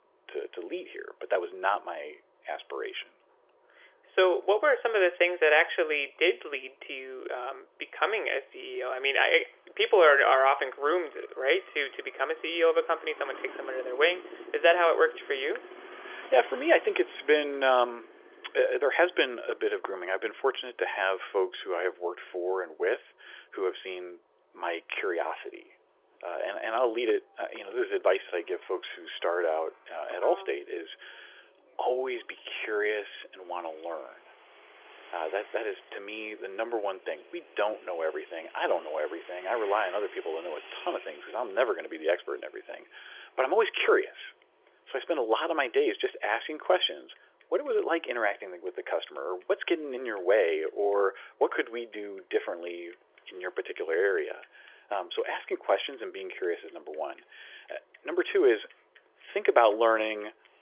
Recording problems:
phone-call audio; nothing above 3.5 kHz
traffic noise; faint; throughout; 20 dB below the speech

